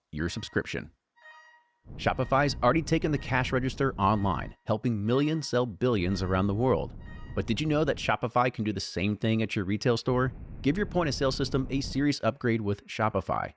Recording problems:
high frequencies cut off; noticeable; nothing above 8 kHz
wind noise on the microphone; occasional gusts; from 2 to 4.5 s, from 6 to 8 s and from 10 to 12 s; 25 dB below the speech
alarms or sirens; faint; throughout; 30 dB below the speech

